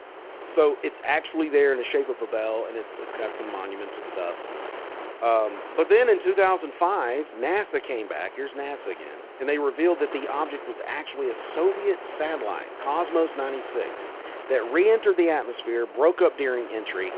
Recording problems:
phone-call audio
wind noise on the microphone; occasional gusts; 15 dB below the speech

